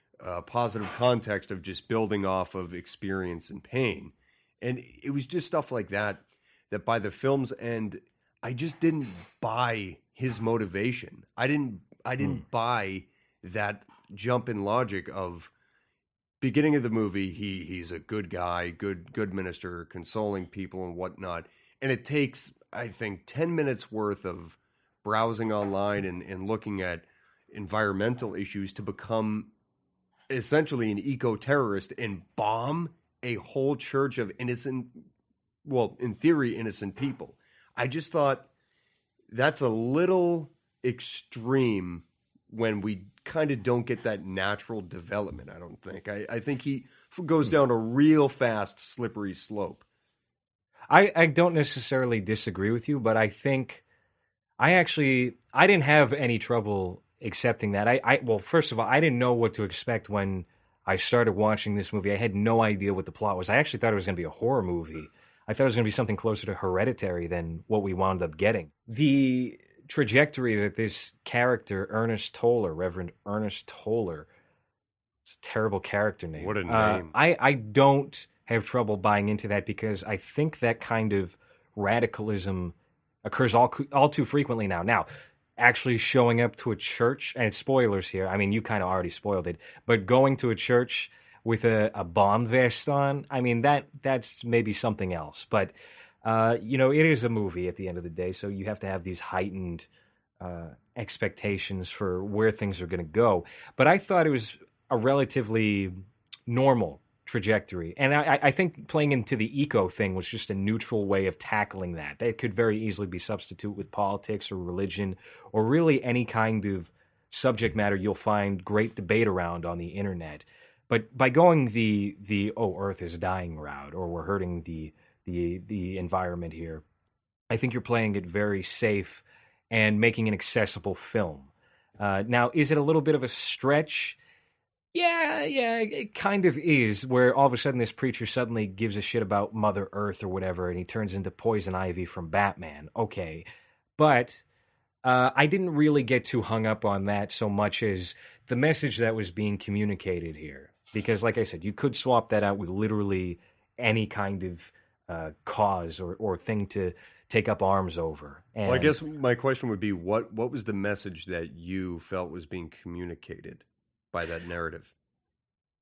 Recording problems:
high frequencies cut off; severe; nothing above 4 kHz

